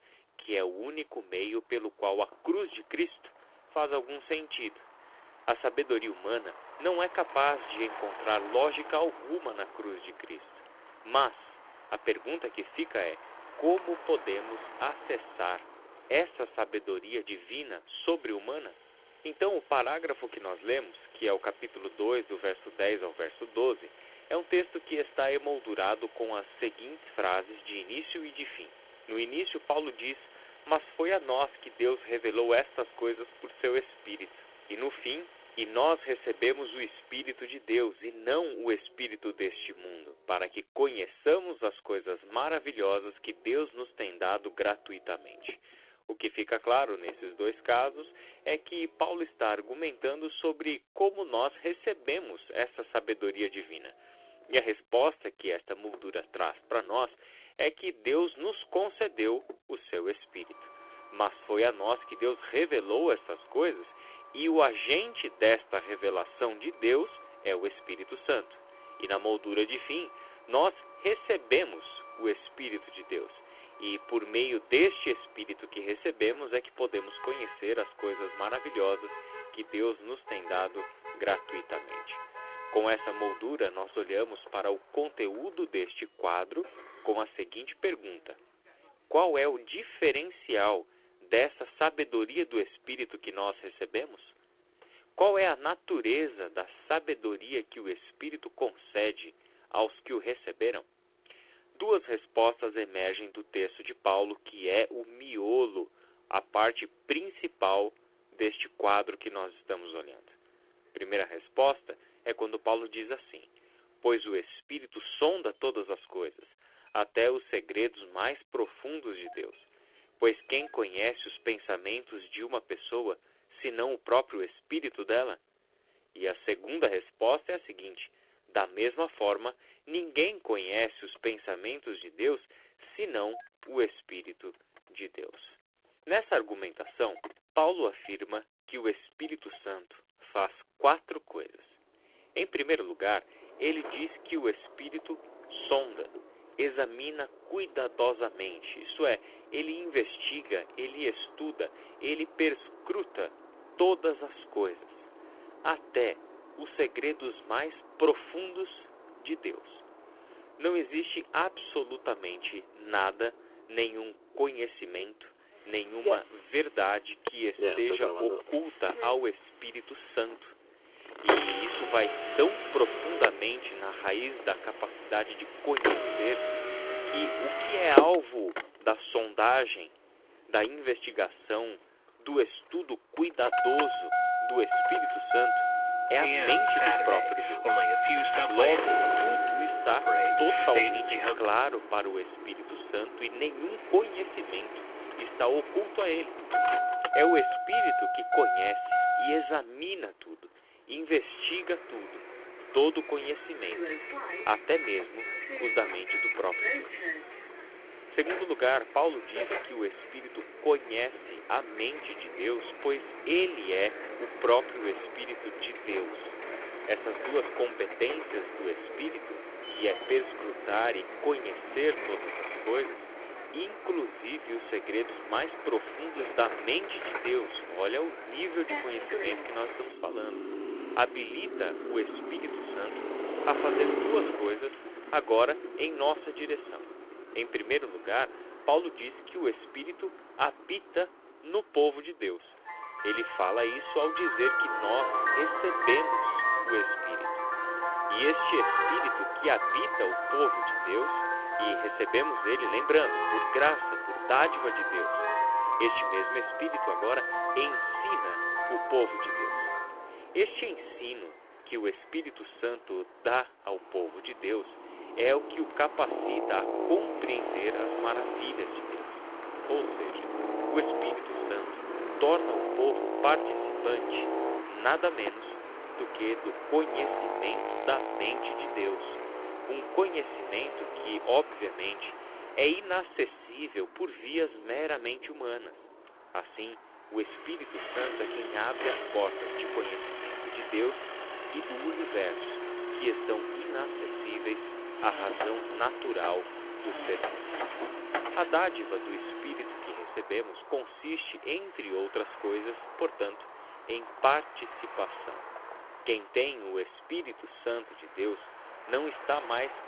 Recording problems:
phone-call audio
traffic noise; loud; throughout; 1 dB below the speech

